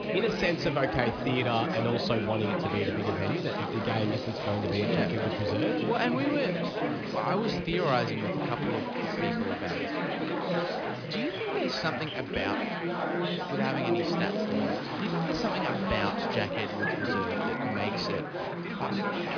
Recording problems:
high frequencies cut off; noticeable; nothing above 5.5 kHz
chatter from many people; very loud; throughout; 1 dB above the speech
animal sounds; noticeable; throughout; 10 dB below the speech
crackling; noticeable; from 3.5 to 5.5 s, from 14 to 16 s and at 17 s; 15 dB below the speech

